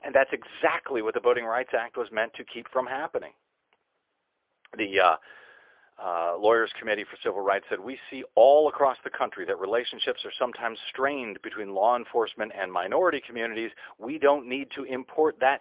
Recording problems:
phone-call audio; poor line; nothing above 3.5 kHz

